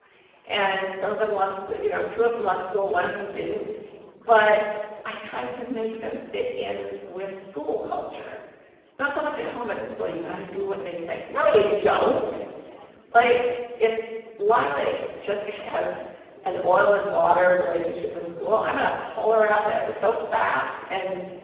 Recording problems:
phone-call audio; poor line
off-mic speech; far
room echo; noticeable; dies away in 1.1 s
background chatter; faint; throughout; 4 voices, 25 dB below the speech

